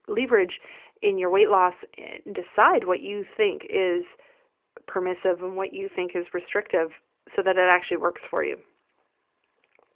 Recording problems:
phone-call audio; nothing above 3 kHz

